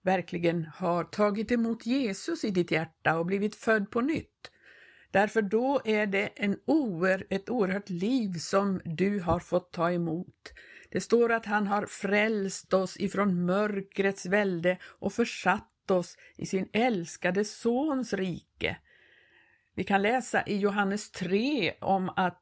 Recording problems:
high frequencies cut off; noticeable; nothing above 8 kHz

